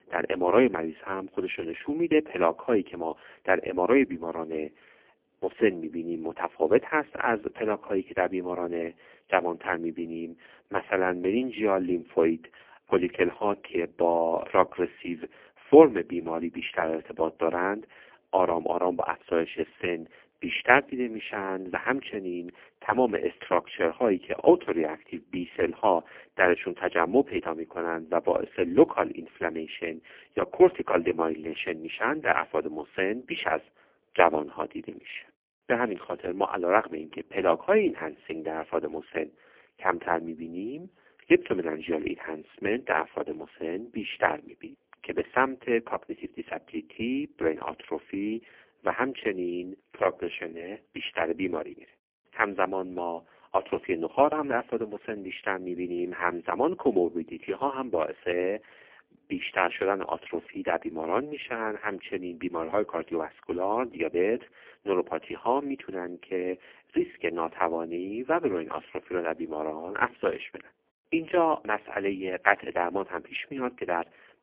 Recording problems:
phone-call audio; poor line; nothing above 3 kHz

